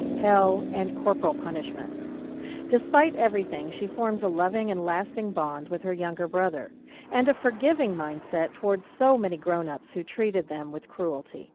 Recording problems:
phone-call audio; poor line
traffic noise; noticeable; throughout; 10 dB below the speech

